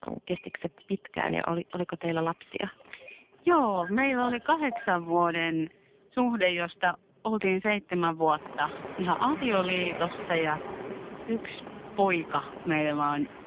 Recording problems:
phone-call audio; poor line
traffic noise; noticeable; throughout; 10 dB below the speech

